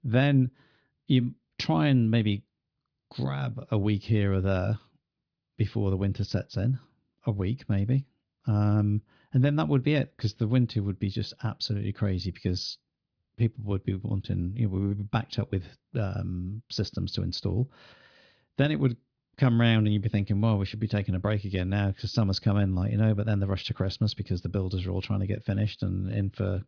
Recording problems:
high frequencies cut off; noticeable; nothing above 5.5 kHz

